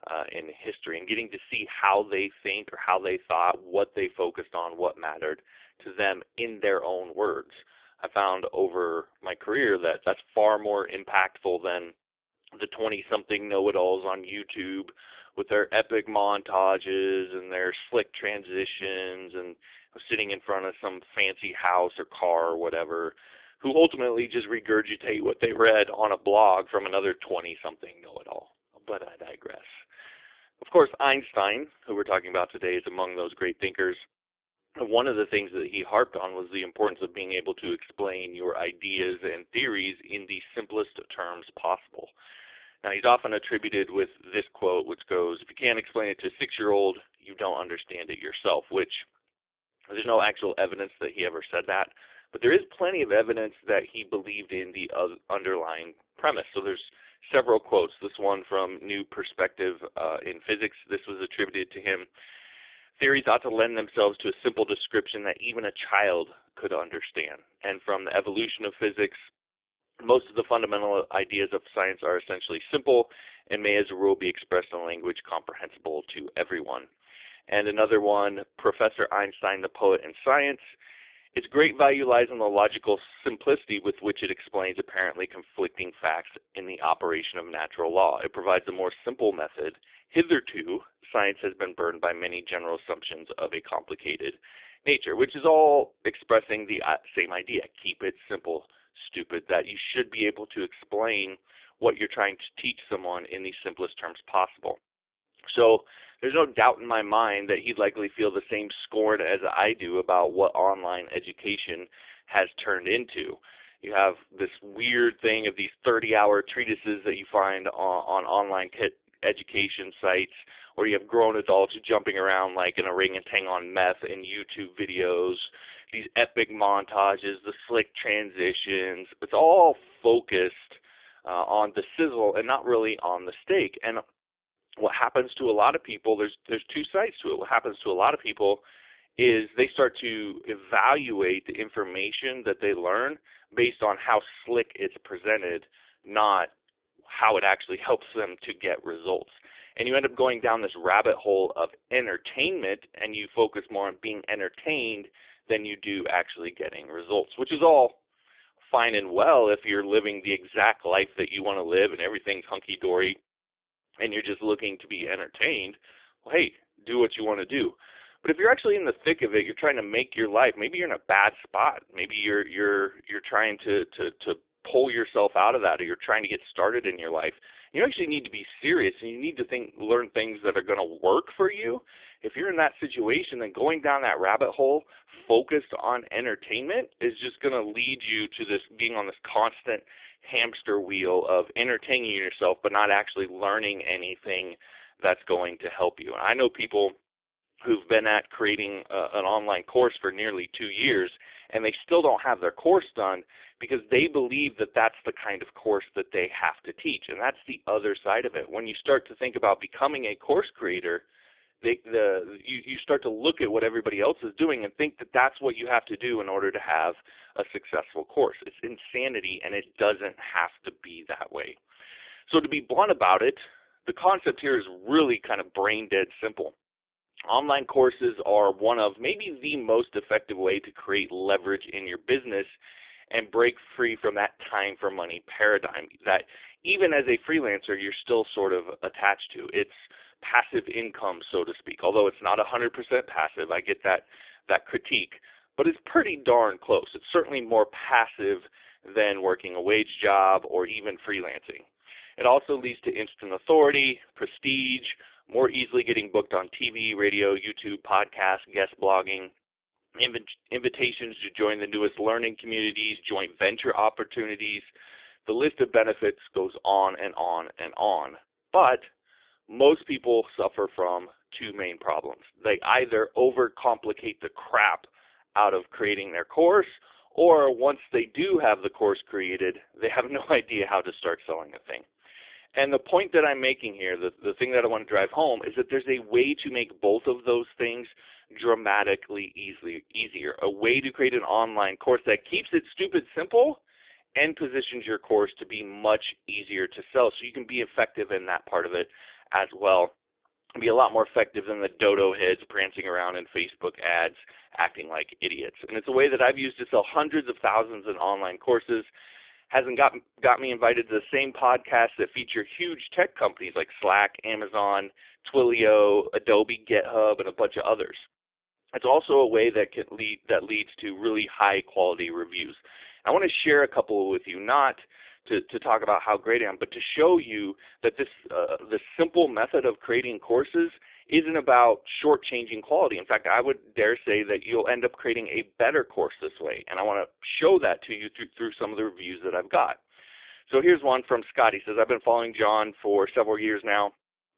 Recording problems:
phone-call audio; poor line; nothing above 3.5 kHz

